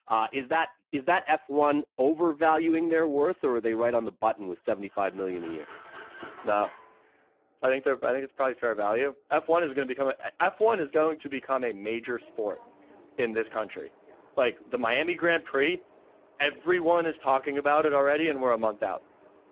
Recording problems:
phone-call audio; poor line
traffic noise; faint; from 5.5 s on; 25 dB below the speech

